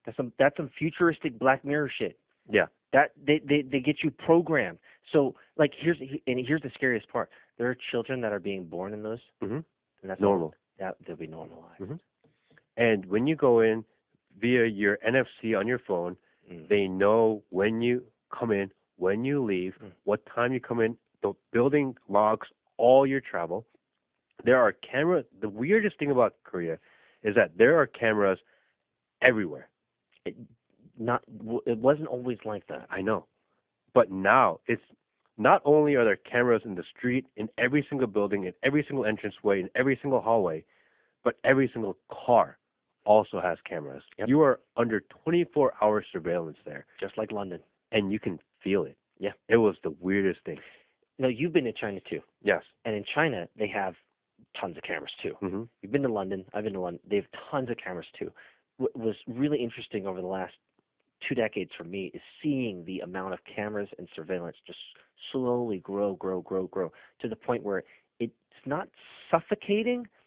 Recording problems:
phone-call audio

